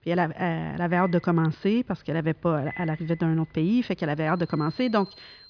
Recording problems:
high frequencies cut off; noticeable; nothing above 5.5 kHz
alarms or sirens; noticeable; throughout; 20 dB below the speech

